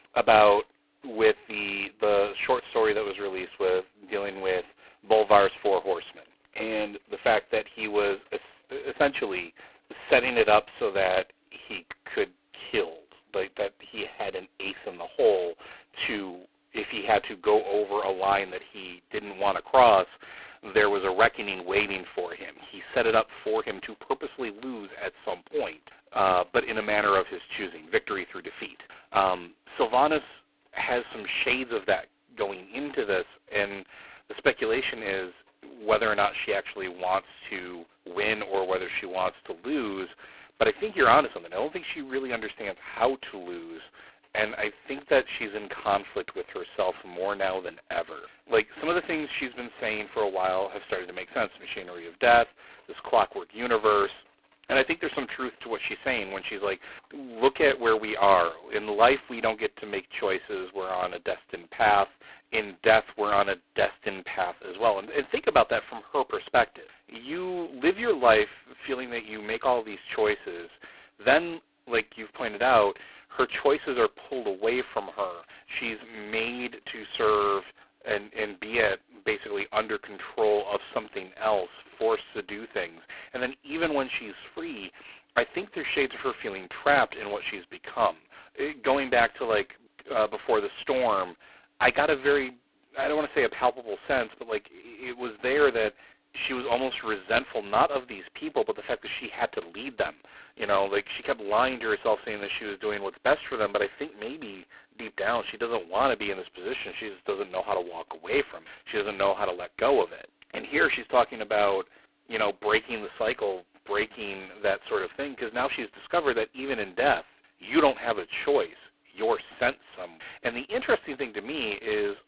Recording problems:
phone-call audio; poor line; nothing above 4 kHz

